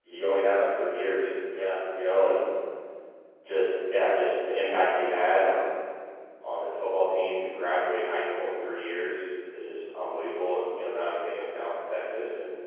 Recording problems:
room echo; strong; dies away in 1.9 s
off-mic speech; far
phone-call audio

